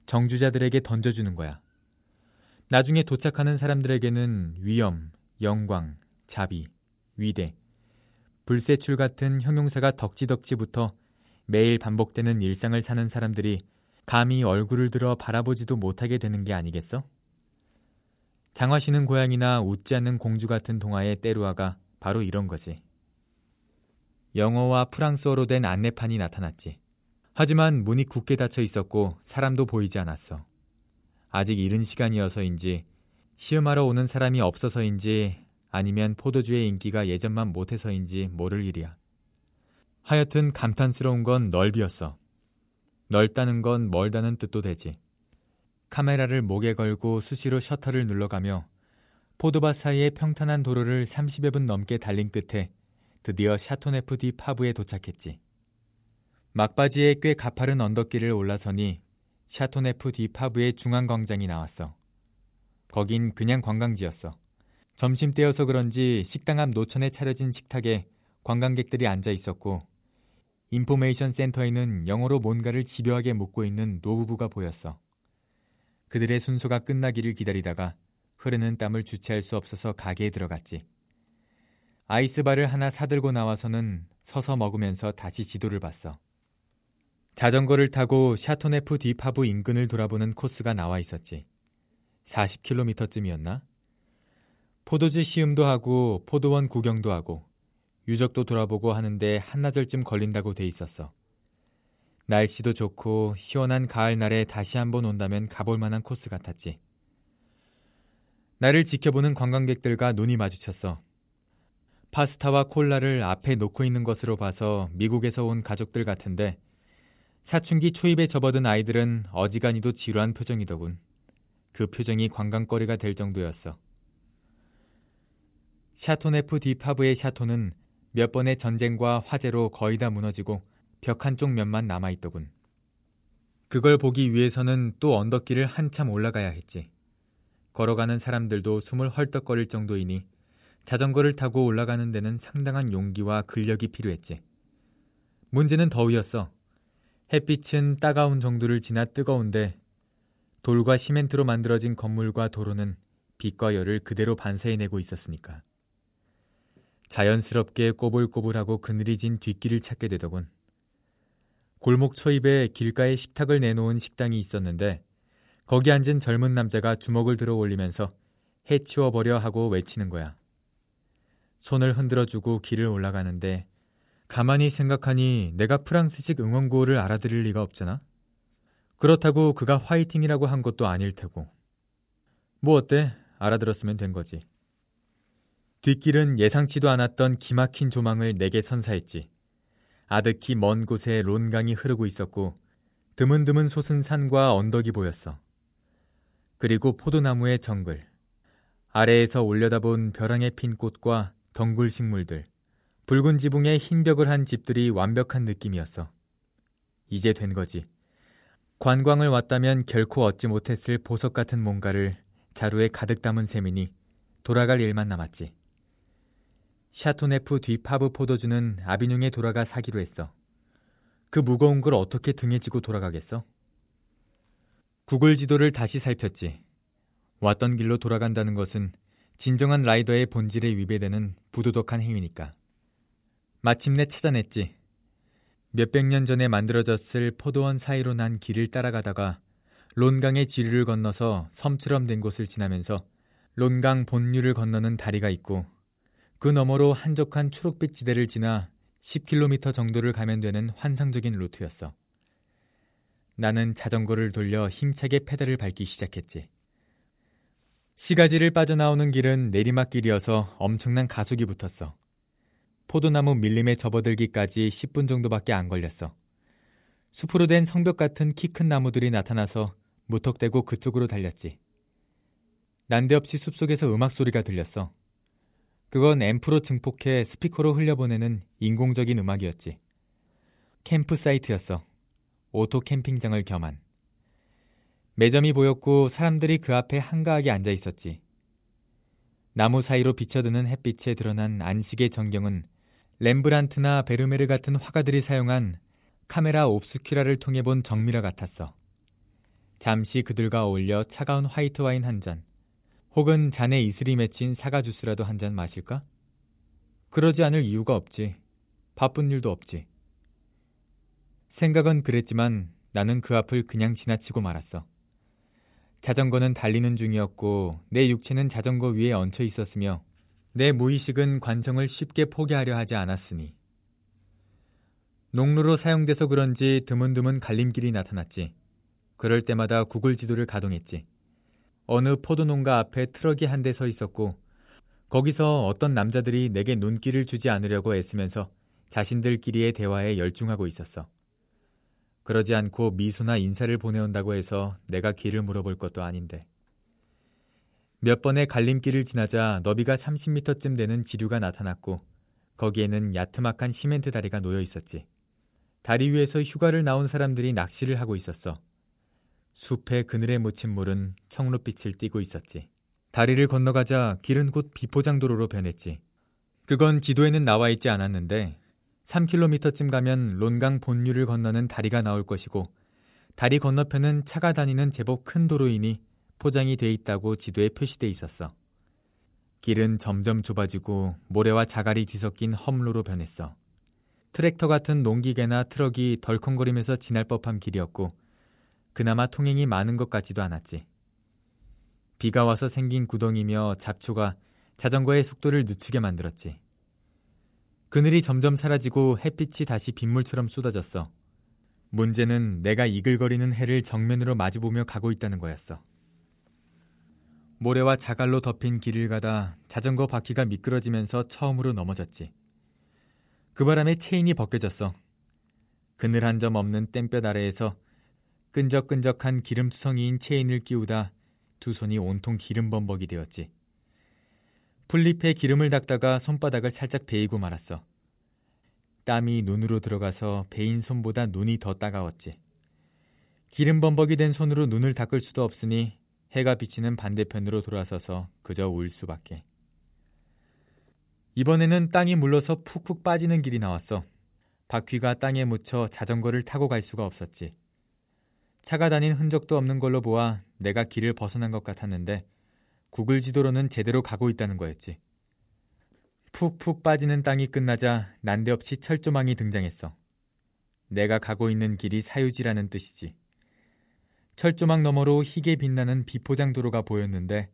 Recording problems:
high frequencies cut off; severe; nothing above 4 kHz

